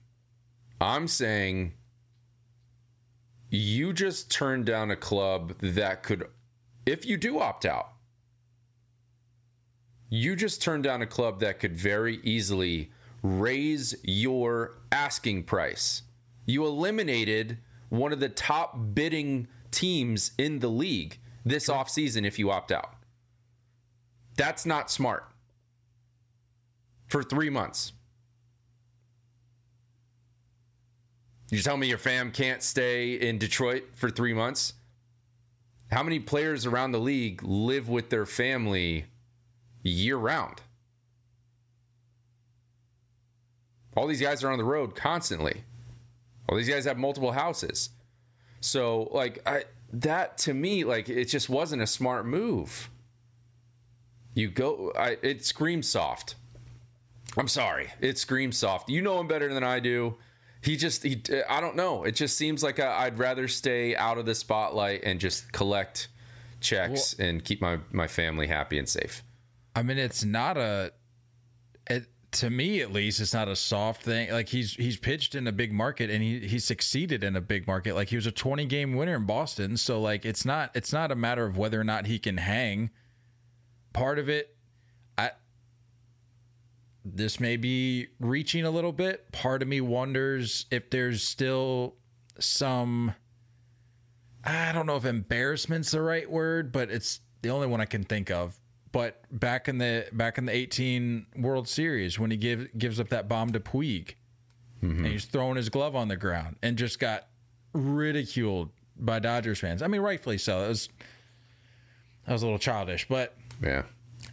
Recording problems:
high frequencies cut off; noticeable; nothing above 8 kHz
squashed, flat; somewhat

